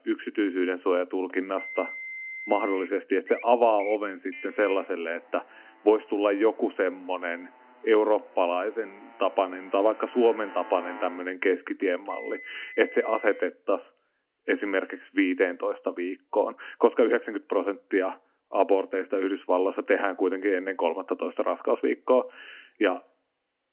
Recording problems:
phone-call audio
traffic noise; noticeable; until 13 s; 15 dB below the speech

